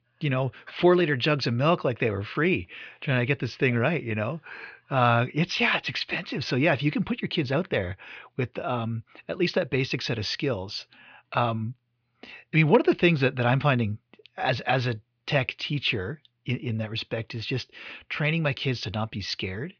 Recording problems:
high frequencies cut off; noticeable; nothing above 5.5 kHz

